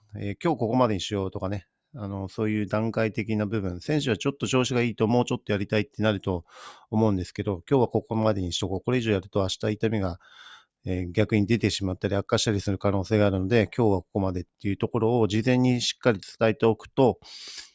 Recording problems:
high frequencies cut off; noticeable; nothing above 8 kHz

